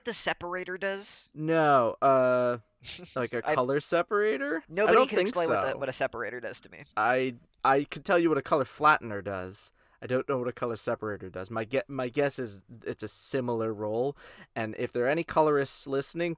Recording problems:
high frequencies cut off; severe; nothing above 4 kHz

